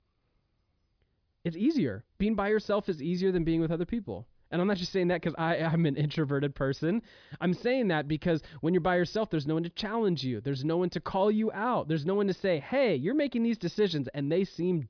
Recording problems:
high frequencies cut off; noticeable; nothing above 5.5 kHz

